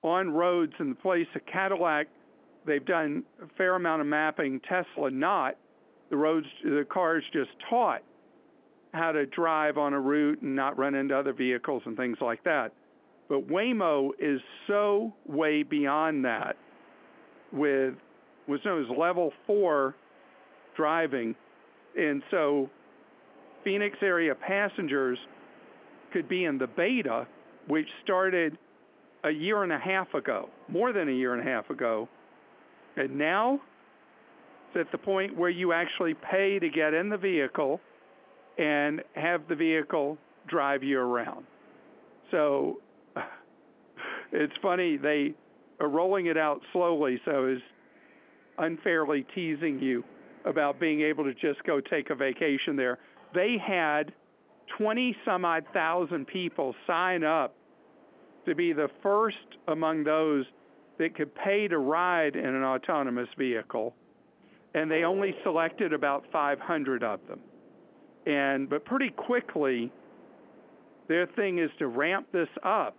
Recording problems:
phone-call audio; nothing above 3.5 kHz
wind in the background; faint; throughout; 25 dB below the speech

